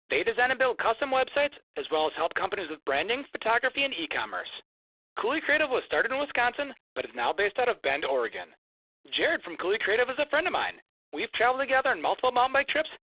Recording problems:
phone-call audio; poor line; nothing above 3.5 kHz

